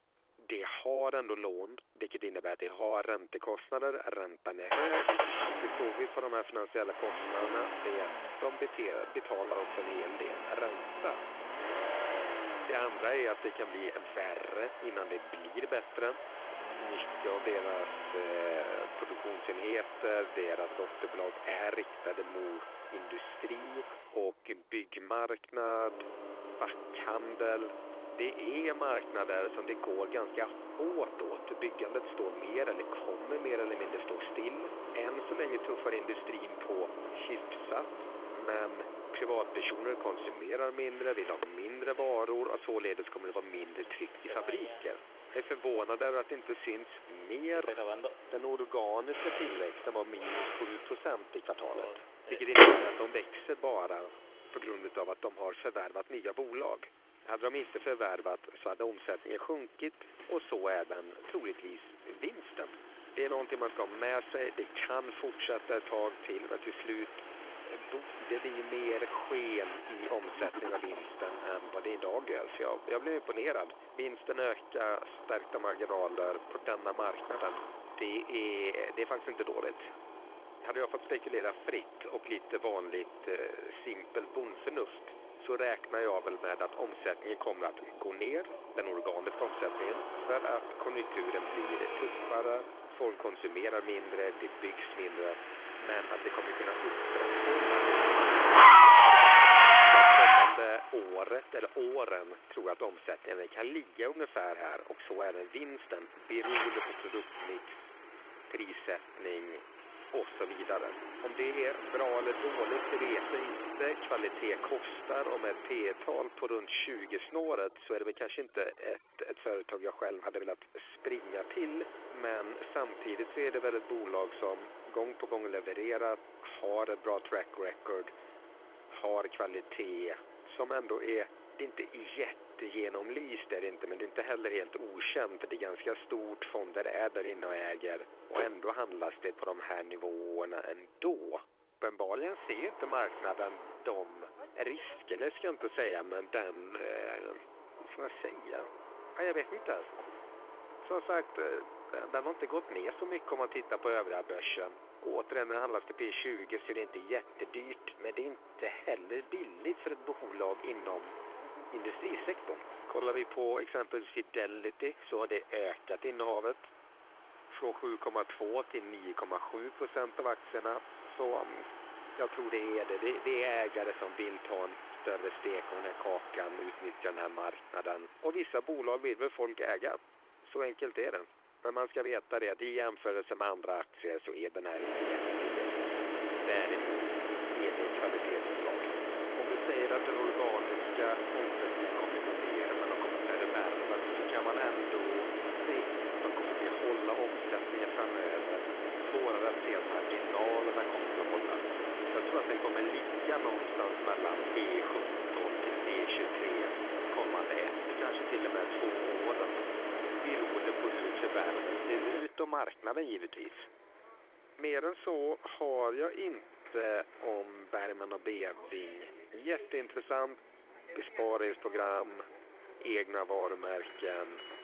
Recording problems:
phone-call audio
traffic noise; very loud; throughout; 9 dB above the speech

